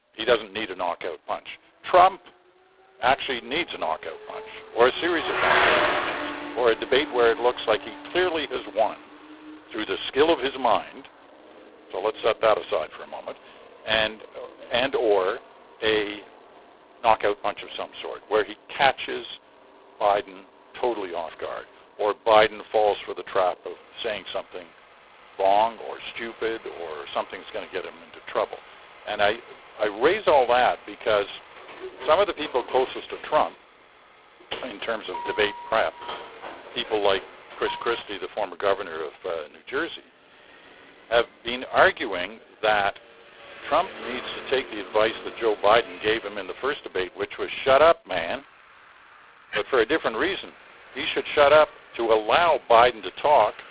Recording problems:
phone-call audio; poor line; nothing above 4 kHz
traffic noise; loud; throughout; 9 dB below the speech
door banging; noticeable; from 32 to 38 s; peak 10 dB below the speech

